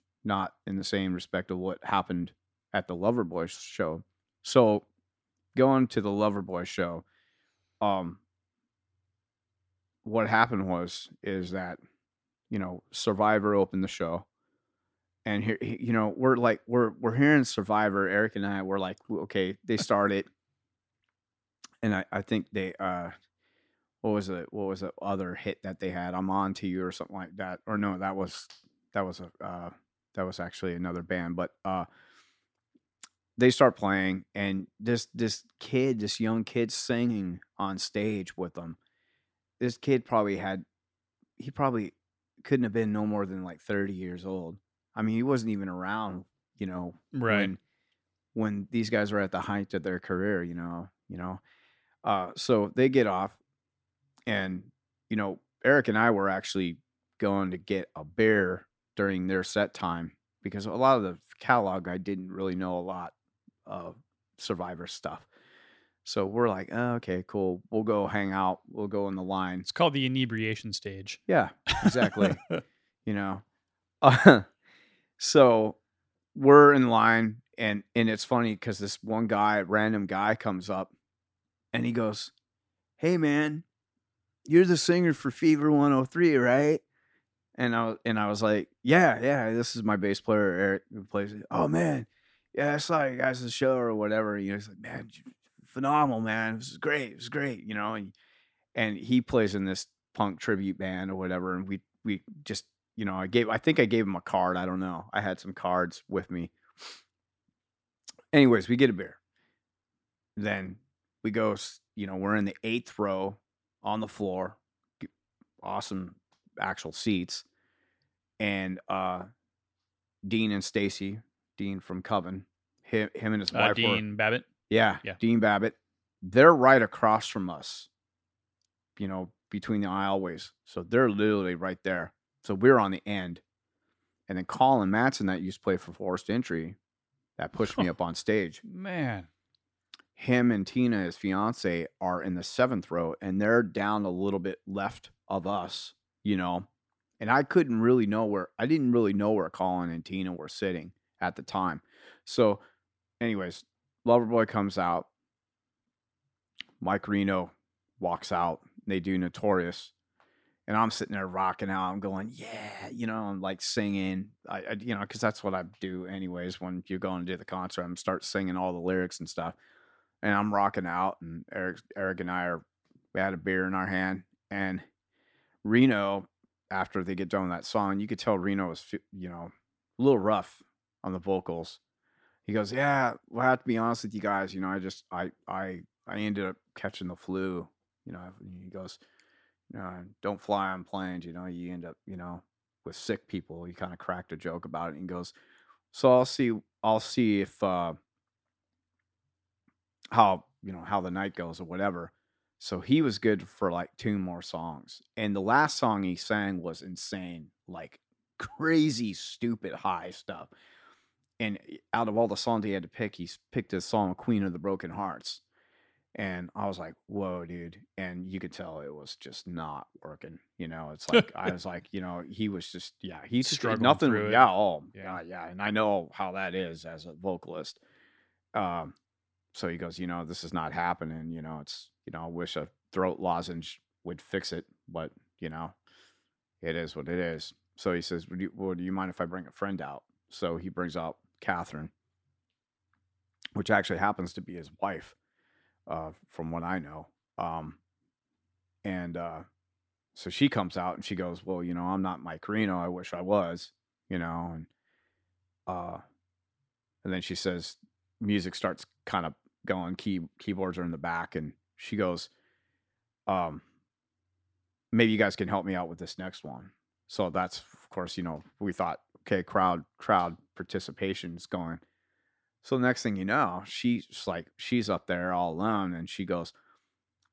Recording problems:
high frequencies cut off; noticeable; nothing above 8 kHz

